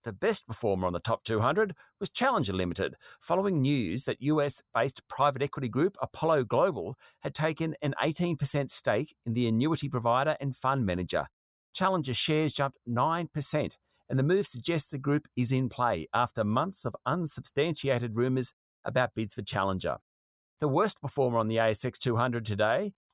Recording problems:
high frequencies cut off; severe; nothing above 4 kHz

